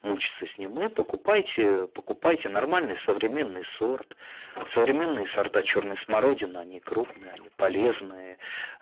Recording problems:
phone-call audio; poor line
distortion; heavy; 9 dB below the speech
household noises; noticeable; throughout; 15 dB below the speech

